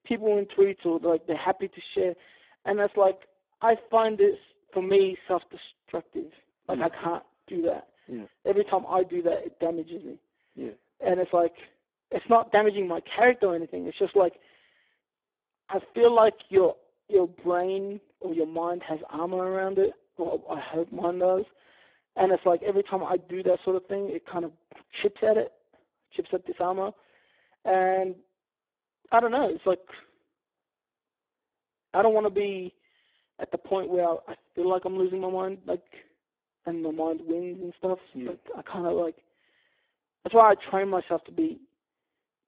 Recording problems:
phone-call audio; poor line

